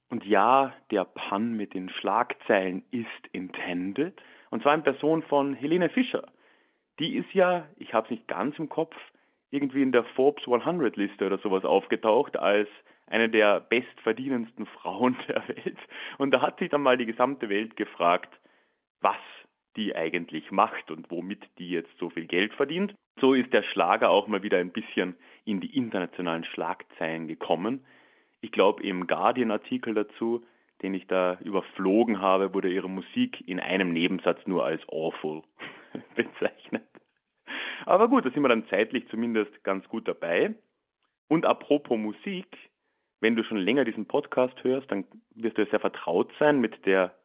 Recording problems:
phone-call audio; nothing above 3.5 kHz

